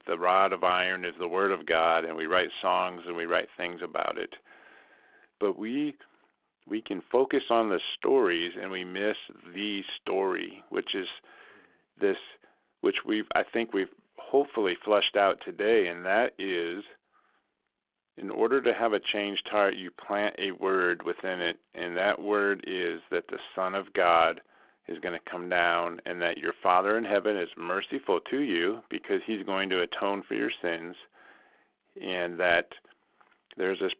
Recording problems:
phone-call audio

